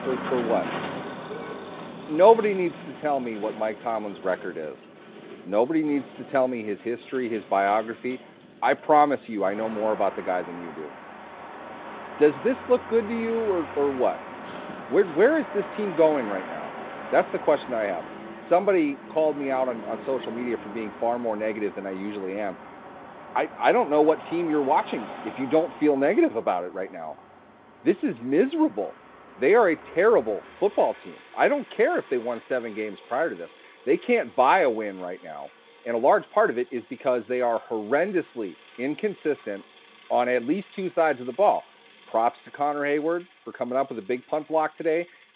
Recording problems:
phone-call audio; nothing above 3.5 kHz
traffic noise; noticeable; throughout; 15 dB below the speech

